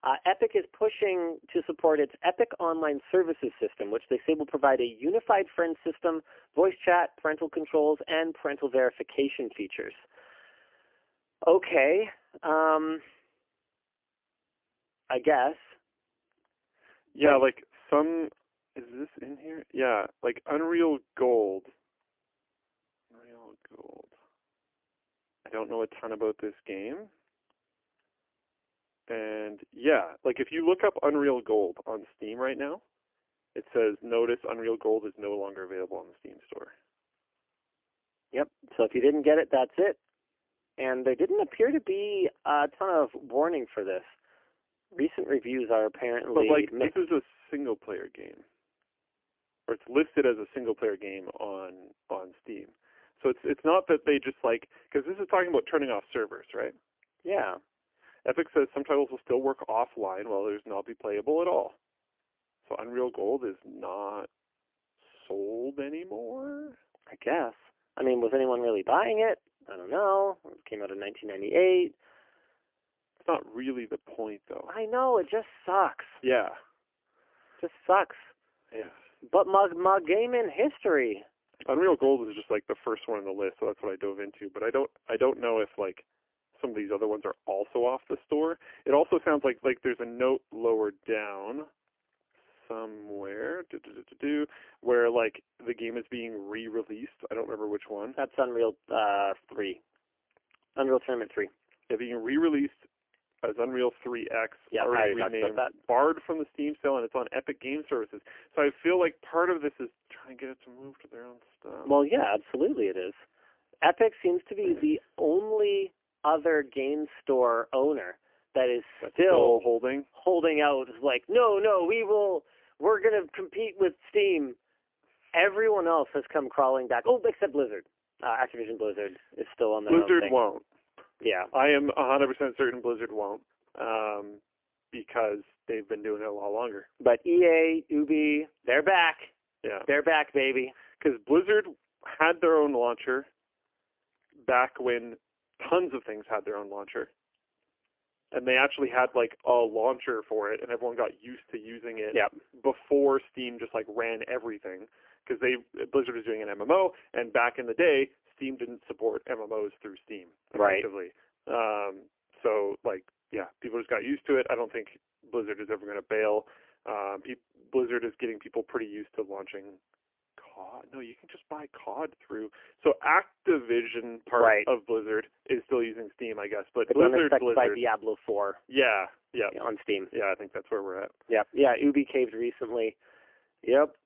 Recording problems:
phone-call audio; poor line; nothing above 3 kHz

